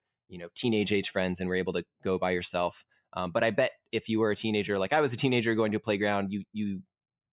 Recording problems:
high frequencies cut off; severe; nothing above 4 kHz

